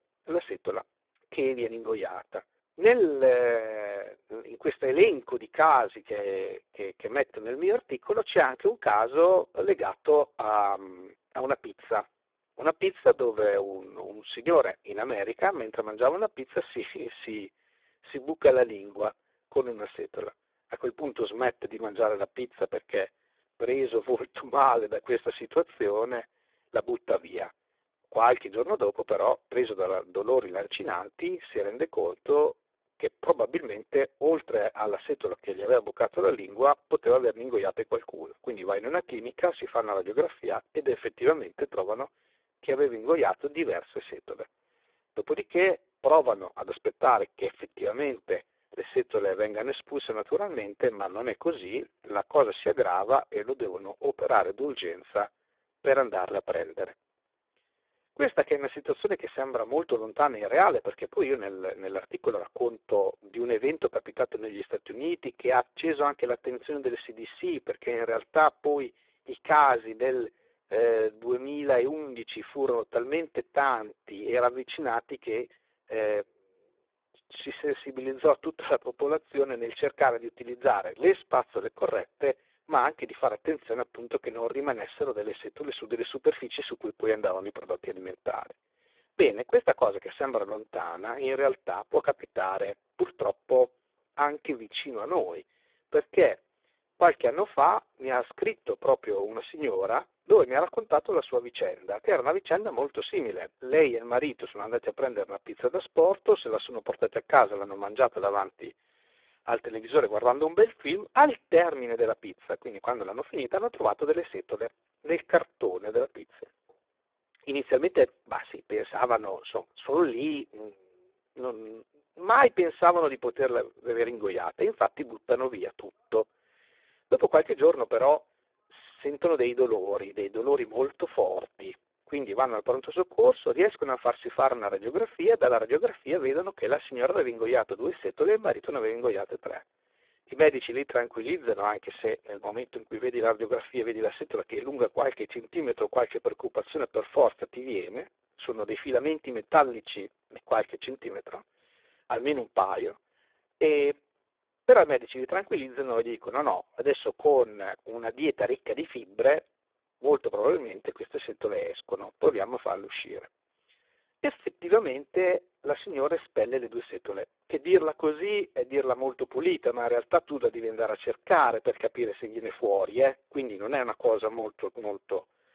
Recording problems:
phone-call audio; poor line

